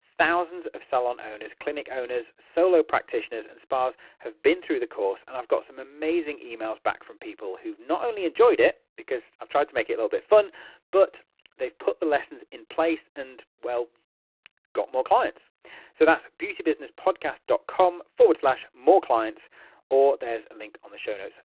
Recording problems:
phone-call audio; poor line; nothing above 4 kHz

